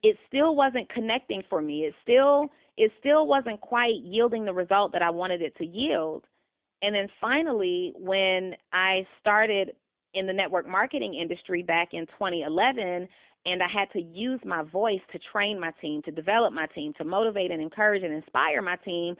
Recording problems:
phone-call audio; nothing above 3.5 kHz

